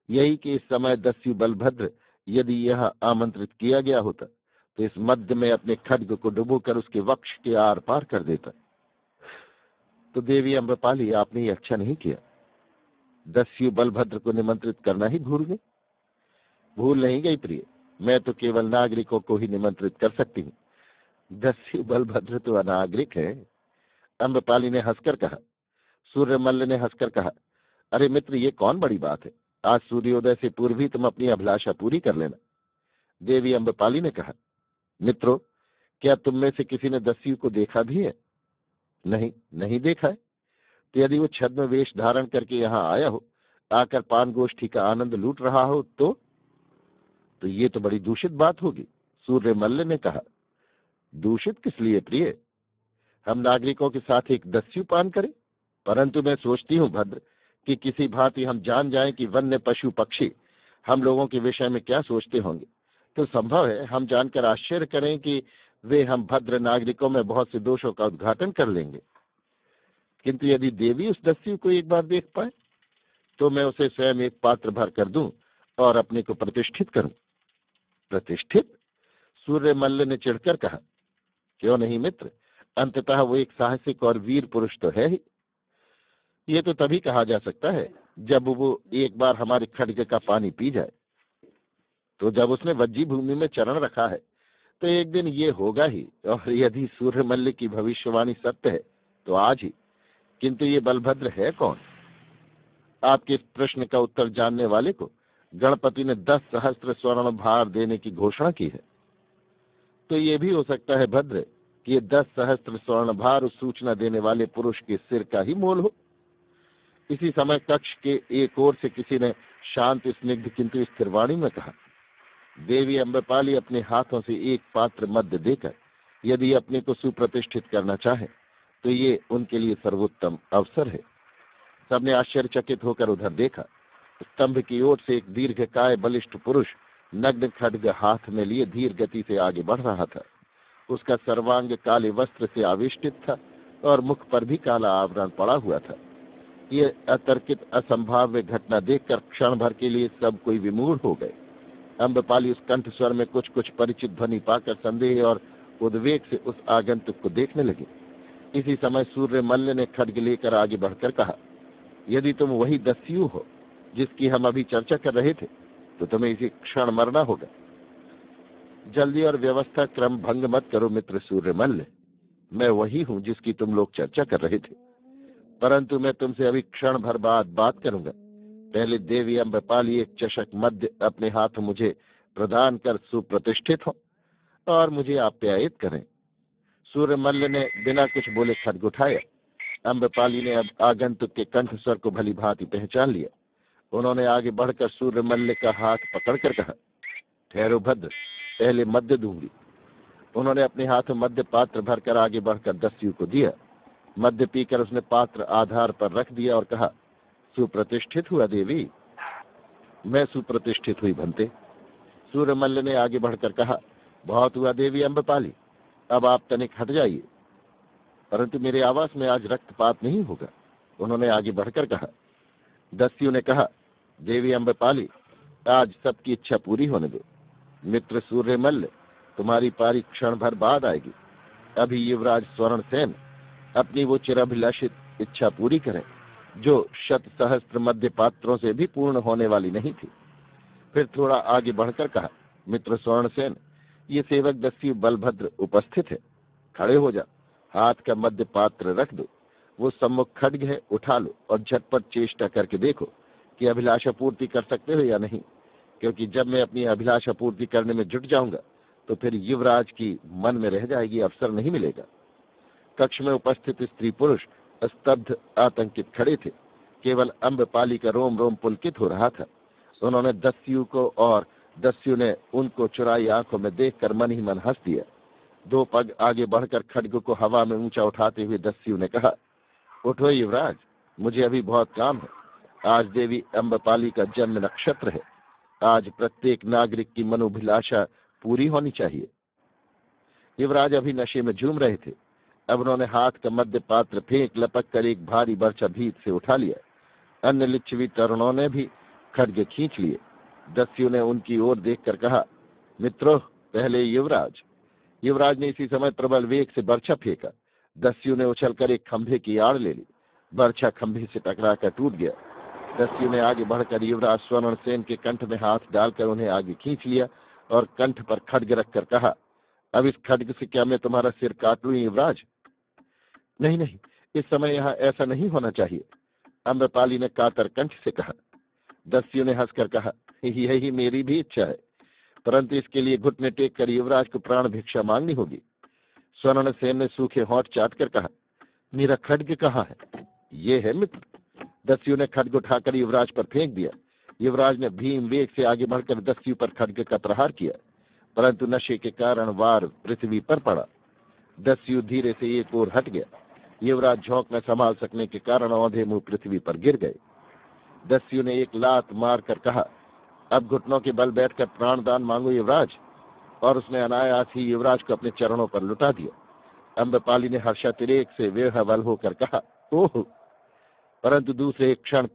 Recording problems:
phone-call audio; poor line; nothing above 3.5 kHz
traffic noise; faint; throughout; 20 dB below the speech
dog barking; faint; at 3:29; peak 15 dB below the speech

